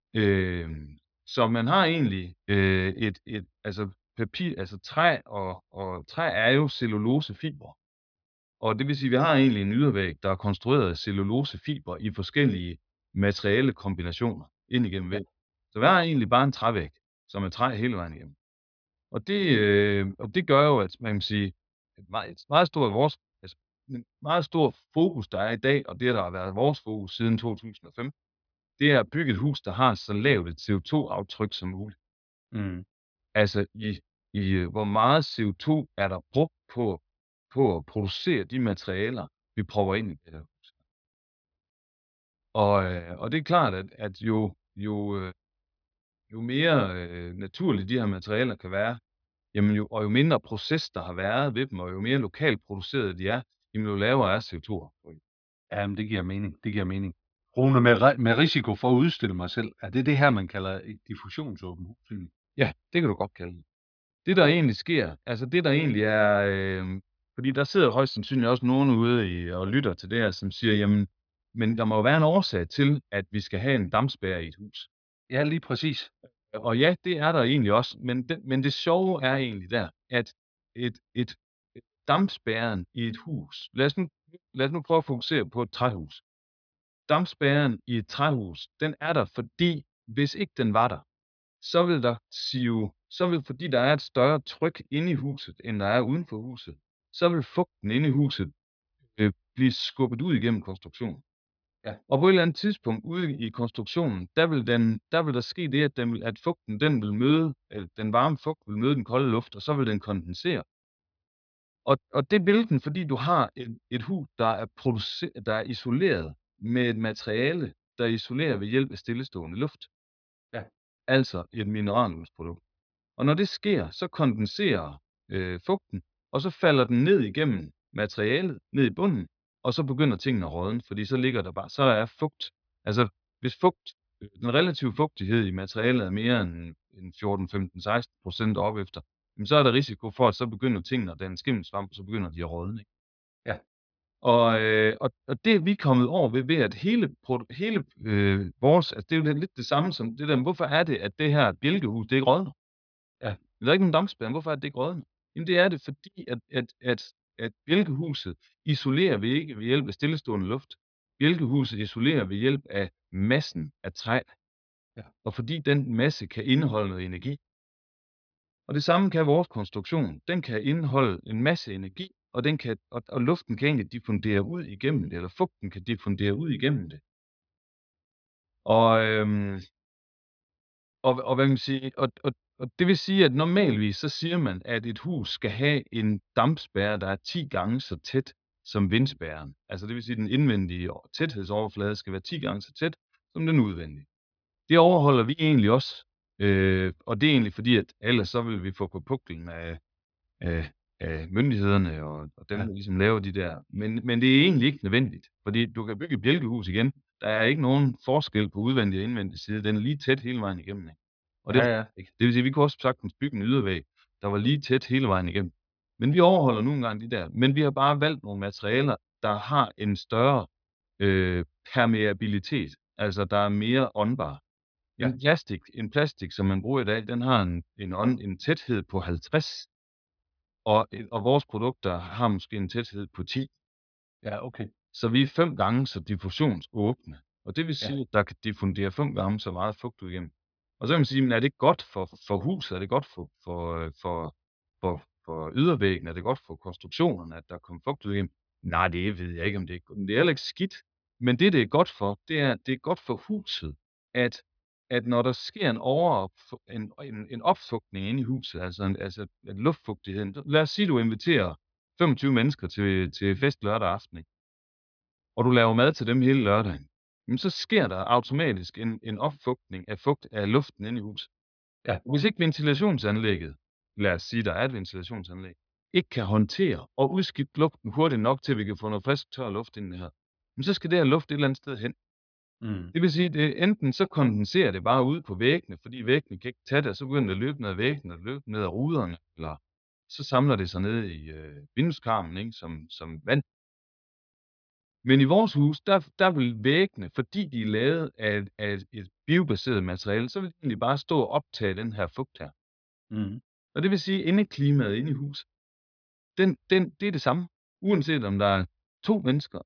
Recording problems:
high frequencies cut off; noticeable; nothing above 5.5 kHz

